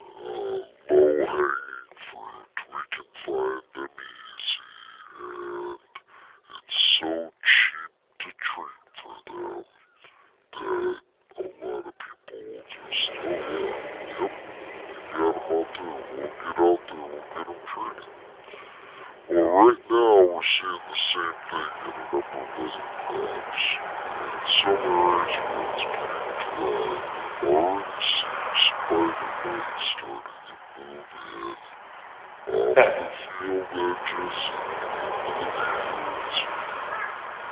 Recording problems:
wrong speed and pitch; too slow and too low; 0.6 times normal speed
phone-call audio; nothing above 3.5 kHz
animal sounds; loud; throughout; 1 dB below the speech
traffic noise; loud; from 13 s on; 9 dB below the speech

